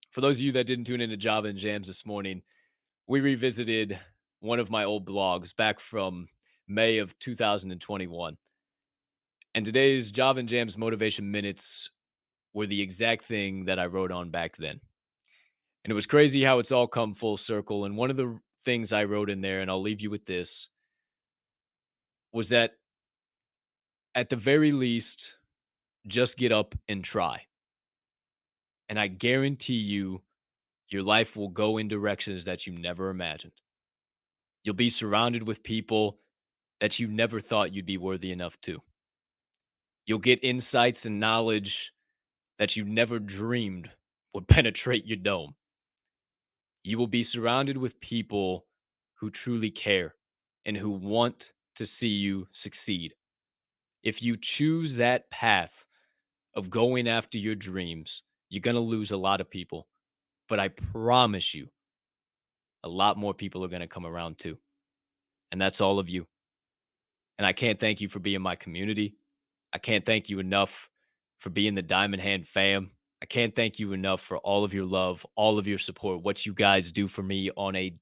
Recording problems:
high frequencies cut off; severe; nothing above 4 kHz

